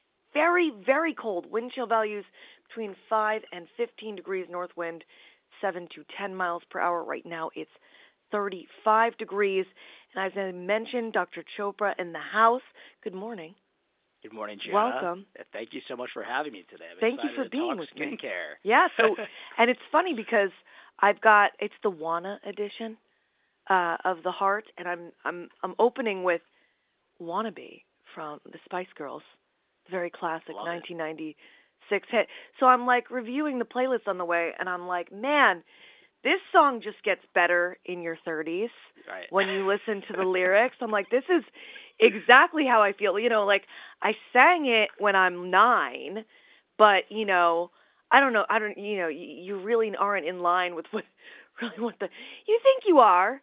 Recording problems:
phone-call audio

